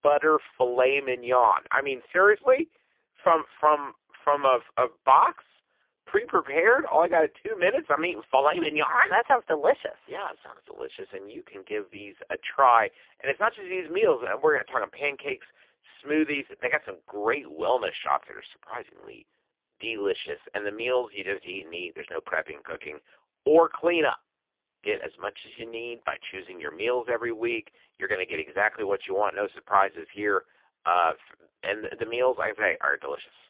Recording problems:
phone-call audio; poor line

